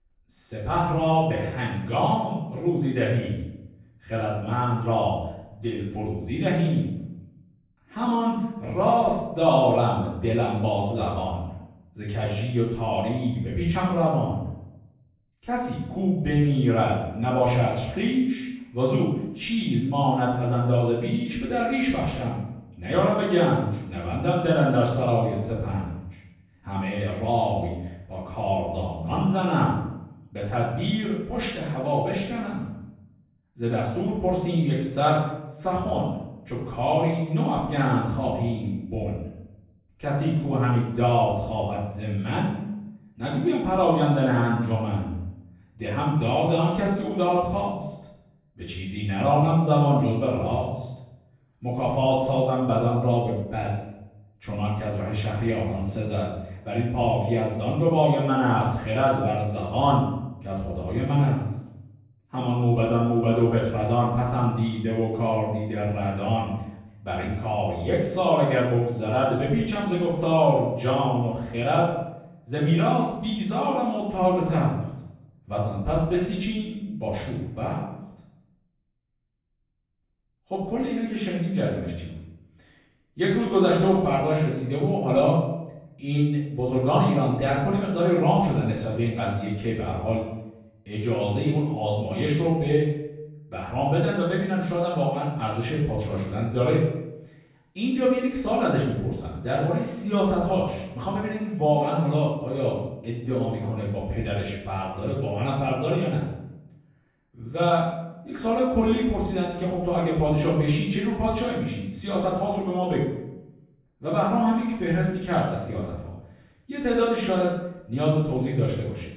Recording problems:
off-mic speech; far
high frequencies cut off; severe; nothing above 4 kHz
room echo; noticeable; dies away in 0.7 s

